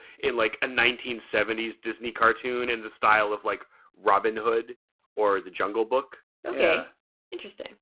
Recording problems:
phone-call audio; poor line

